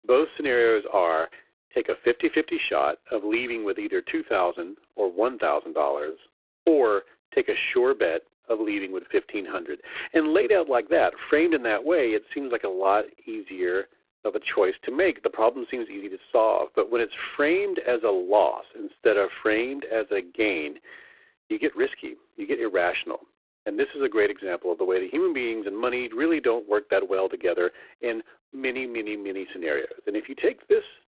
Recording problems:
phone-call audio; poor line; nothing above 4 kHz

